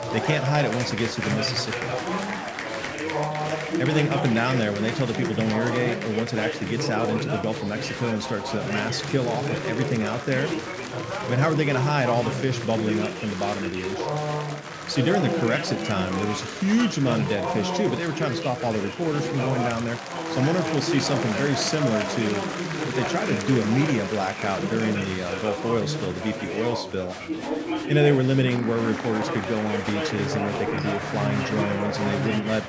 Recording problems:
high frequencies cut off; noticeable; nothing above 8 kHz
chatter from many people; loud; throughout; 3 dB below the speech

